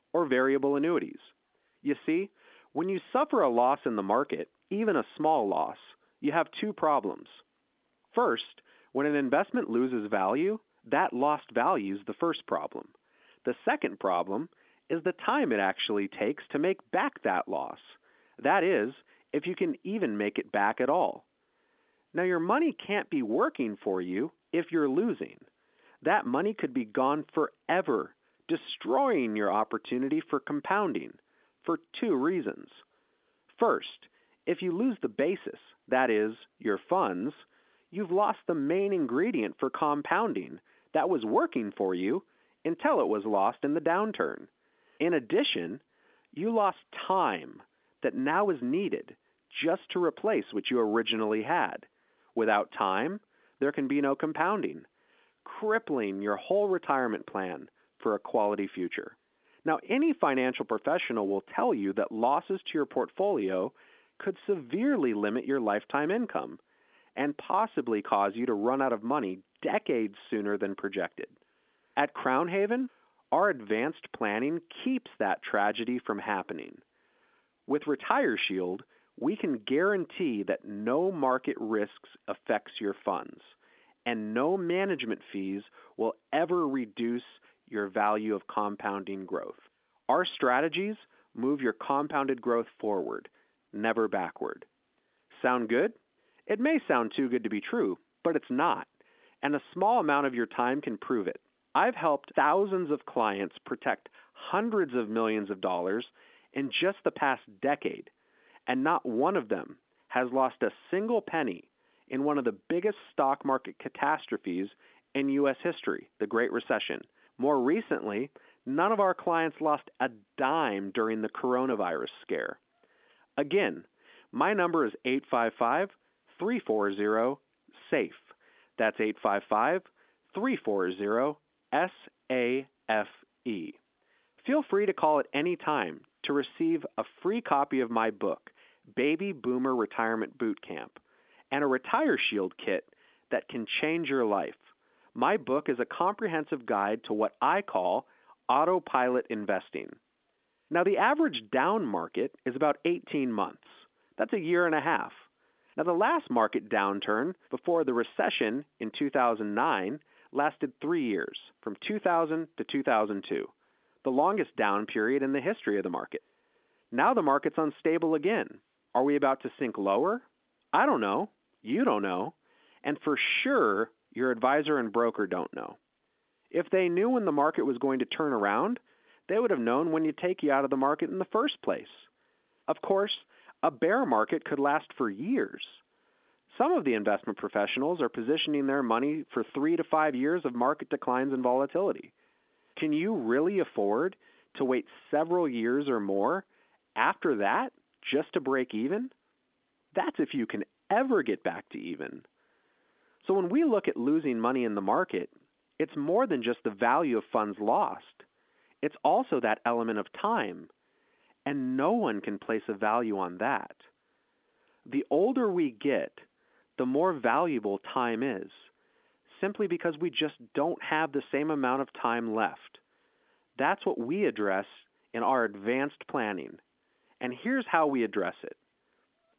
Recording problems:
phone-call audio; nothing above 3.5 kHz

